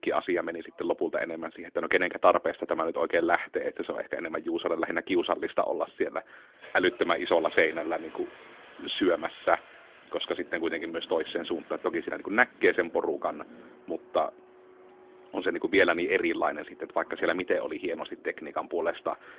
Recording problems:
phone-call audio; nothing above 3.5 kHz
traffic noise; faint; throughout; 20 dB below the speech

